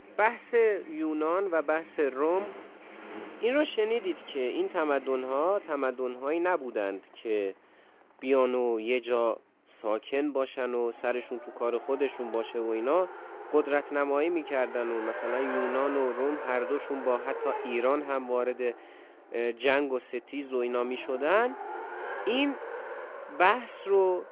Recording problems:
phone-call audio
traffic noise; noticeable; throughout; 10 dB below the speech

